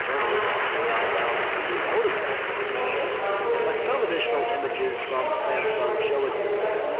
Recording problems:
phone-call audio
distortion; slight; 10 dB below the speech
murmuring crowd; very loud; throughout; 4 dB above the speech
hiss; noticeable; throughout; 20 dB below the speech

